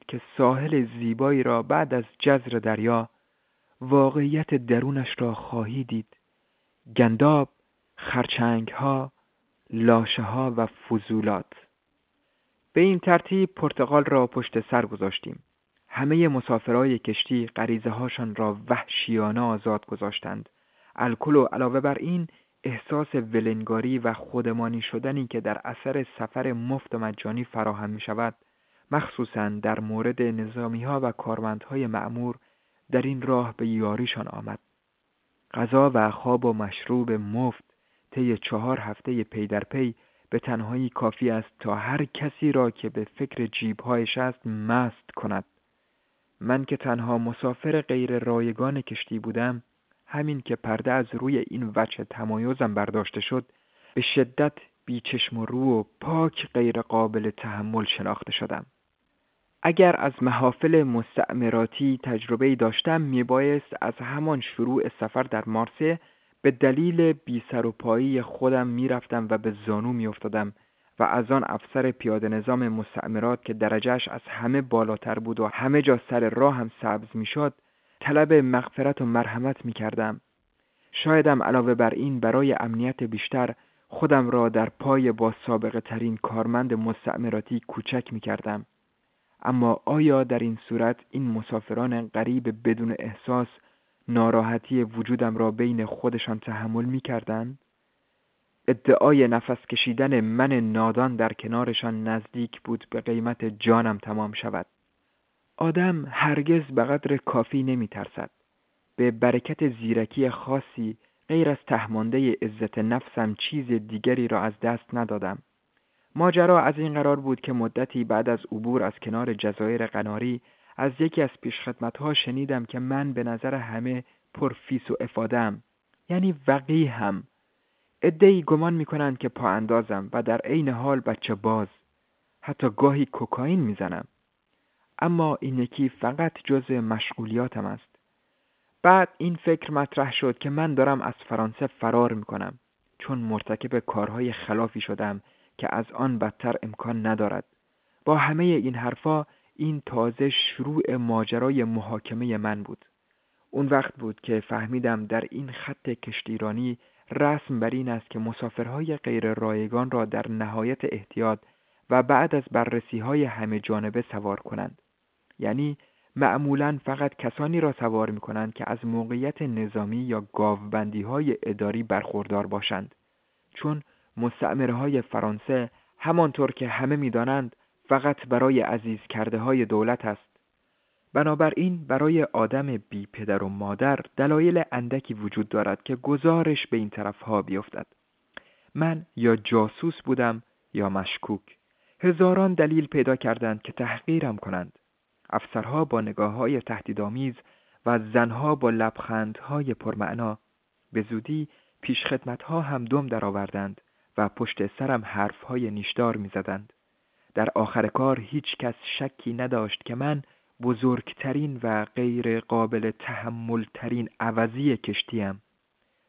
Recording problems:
phone-call audio; nothing above 3.5 kHz

